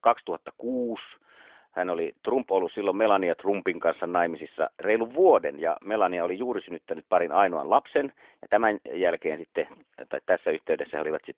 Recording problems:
phone-call audio; nothing above 3.5 kHz

